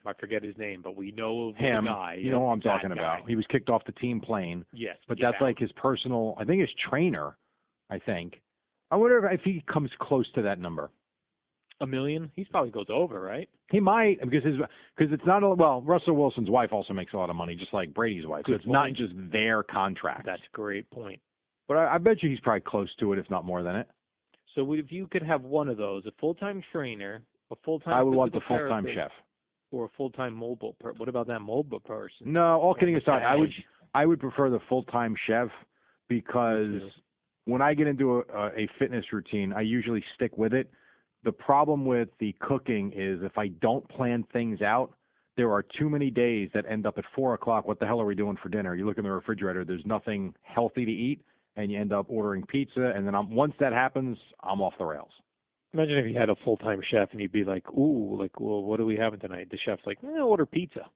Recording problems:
phone-call audio; nothing above 3.5 kHz

